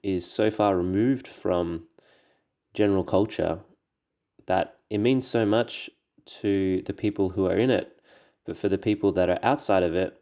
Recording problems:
high frequencies cut off; severe; nothing above 4 kHz

